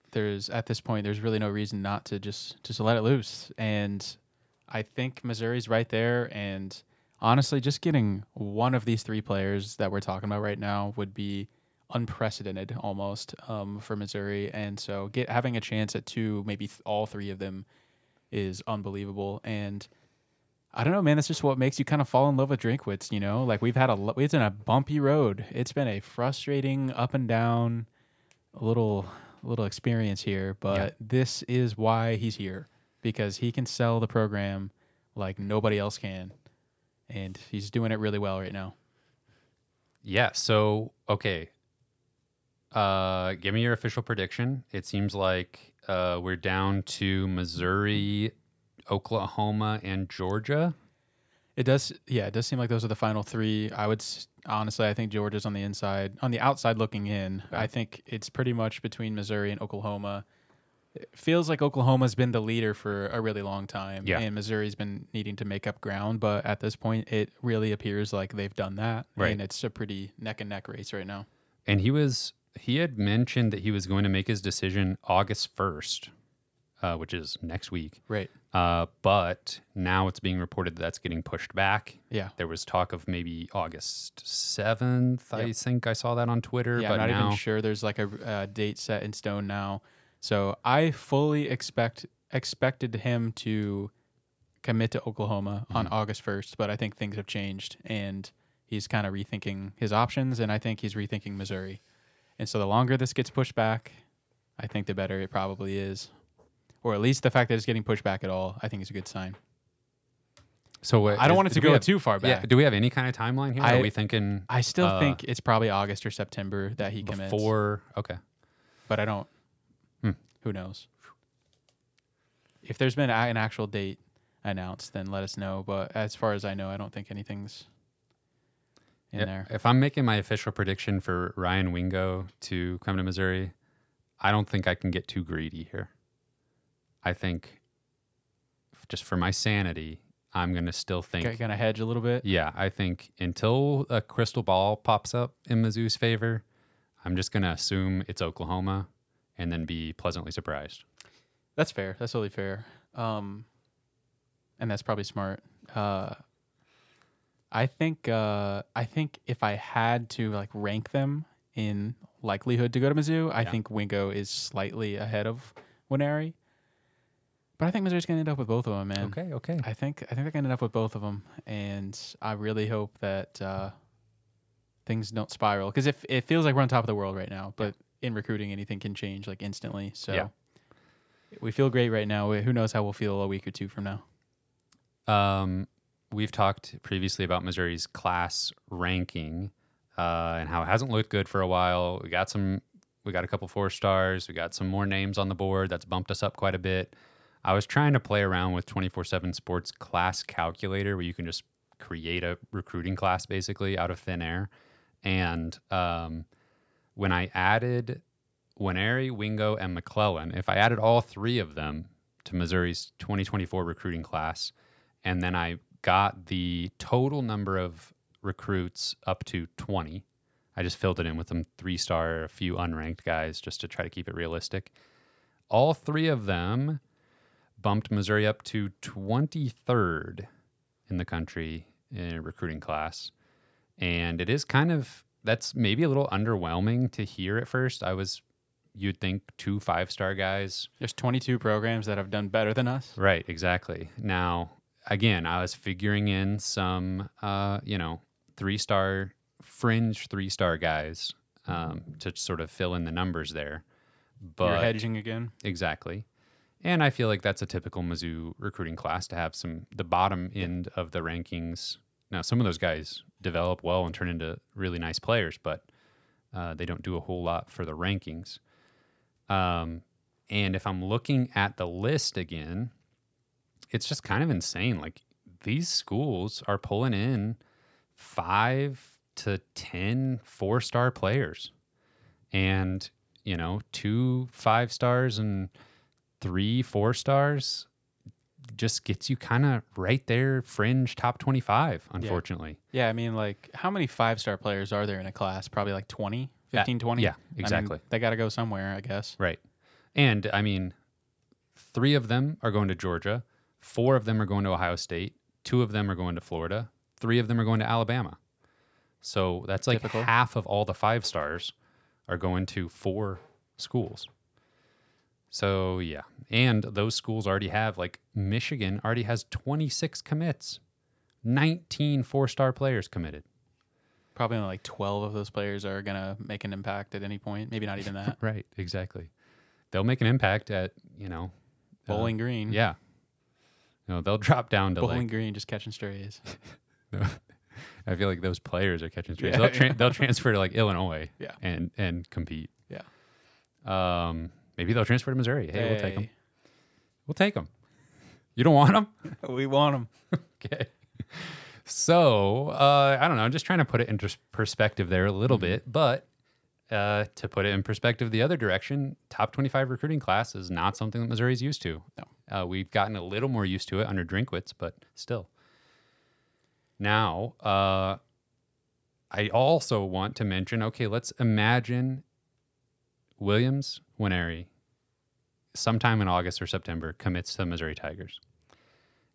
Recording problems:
high frequencies cut off; noticeable; nothing above 8 kHz

